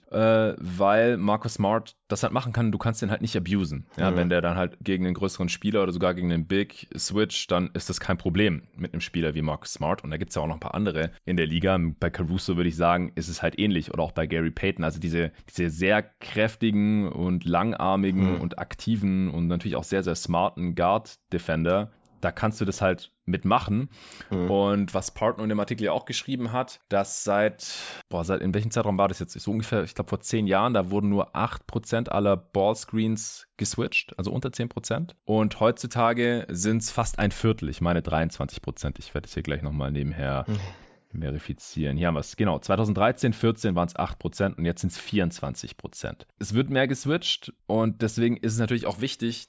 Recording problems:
high frequencies cut off; noticeable; nothing above 8 kHz

